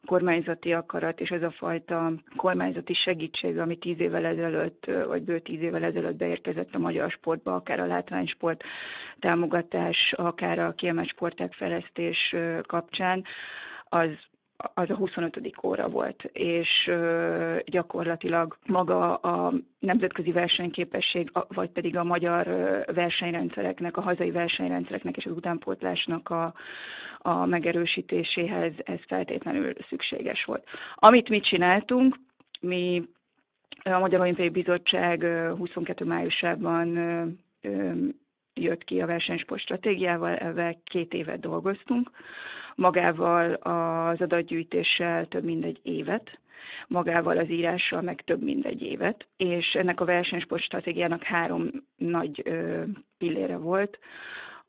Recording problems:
phone-call audio

